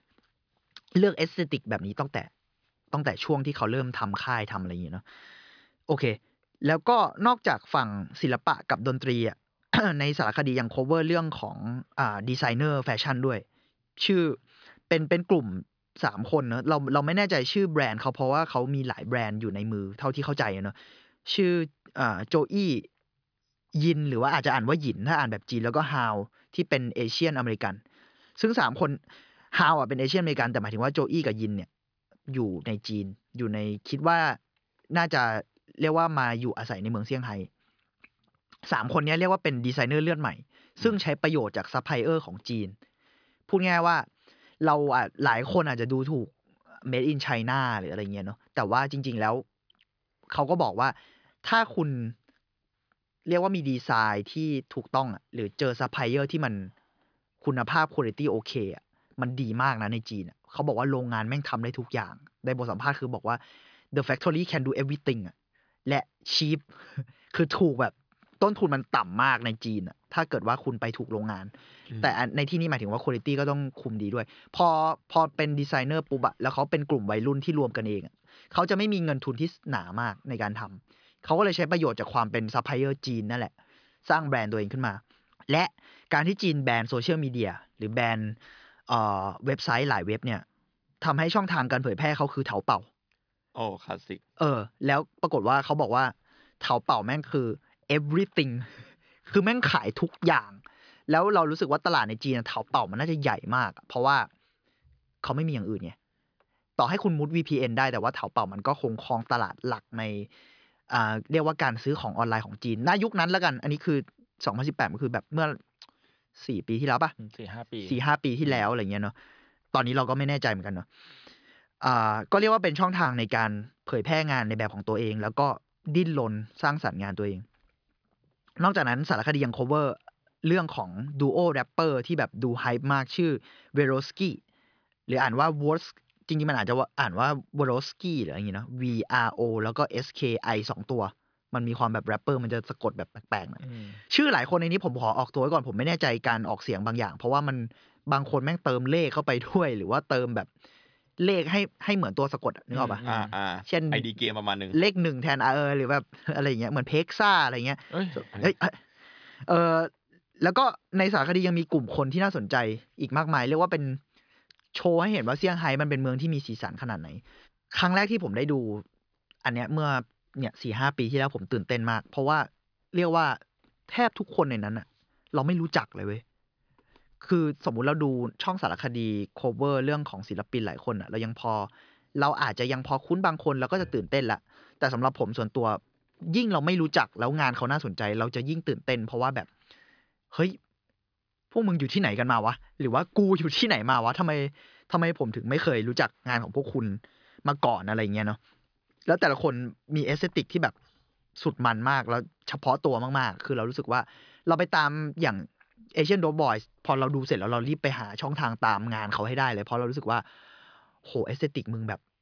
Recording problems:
high frequencies cut off; noticeable; nothing above 5.5 kHz

